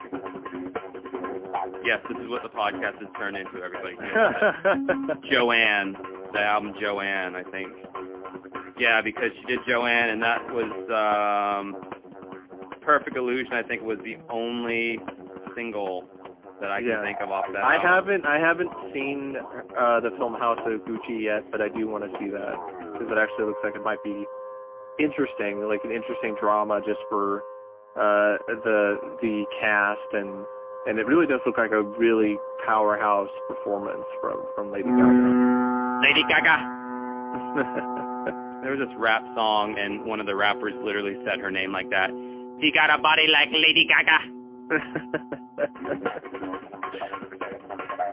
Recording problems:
phone-call audio; poor line; nothing above 3.5 kHz
background music; loud; throughout; 9 dB below the speech

